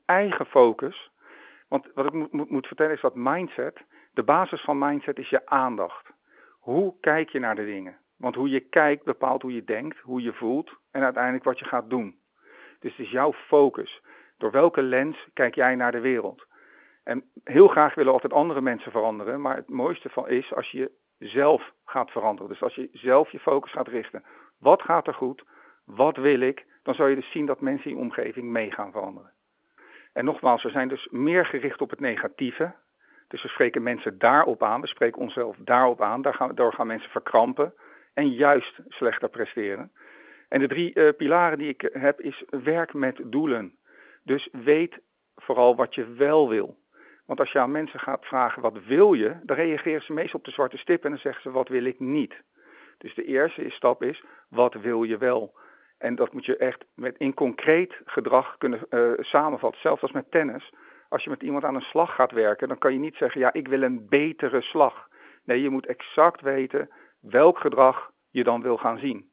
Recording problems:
phone-call audio; nothing above 3.5 kHz

